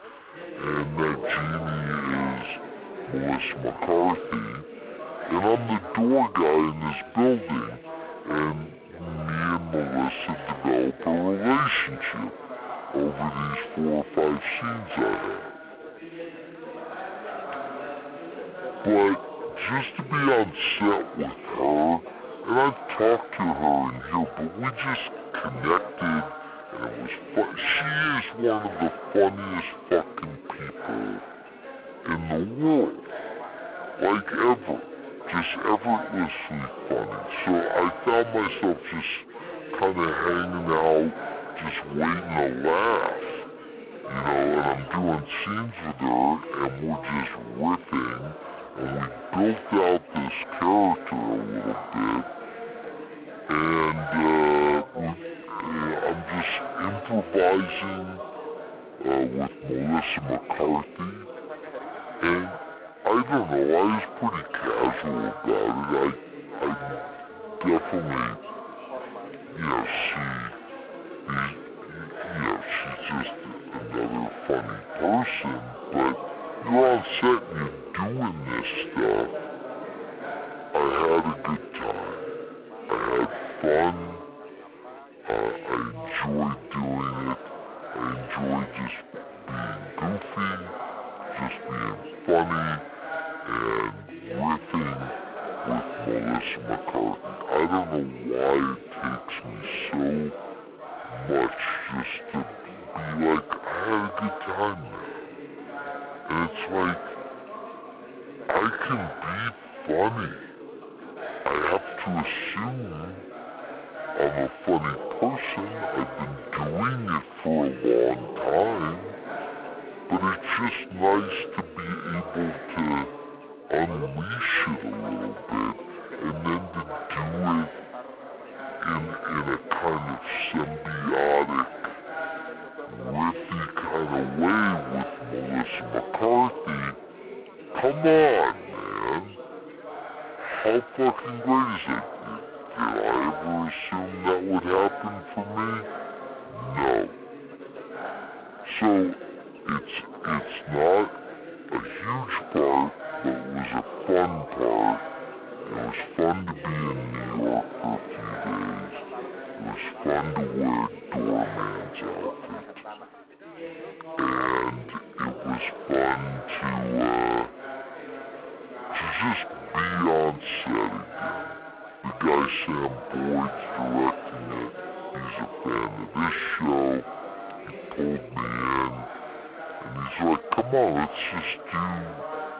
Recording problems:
phone-call audio; poor line
wrong speed and pitch; too slow and too low; 0.6 times normal speed
background chatter; noticeable; throughout; 4 voices, 10 dB below the speech

